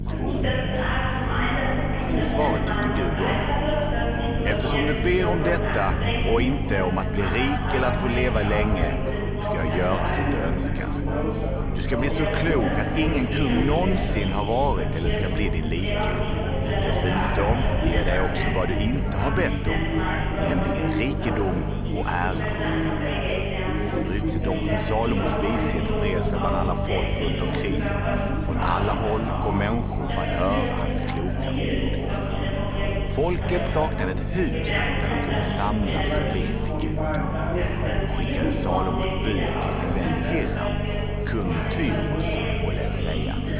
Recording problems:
high frequencies cut off; severe; nothing above 4 kHz
chatter from many people; very loud; throughout; 1 dB above the speech
electrical hum; noticeable; throughout; 50 Hz, 10 dB below the speech
low rumble; faint; throughout; 20 dB below the speech

